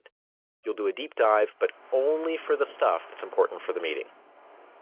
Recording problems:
phone-call audio
wind in the background; faint; from 1.5 s on; 25 dB below the speech

